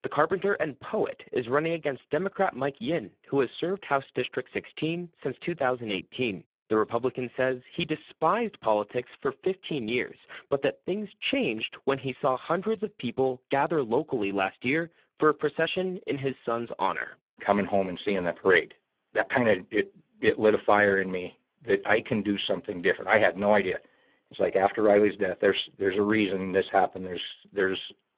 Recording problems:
phone-call audio; poor line

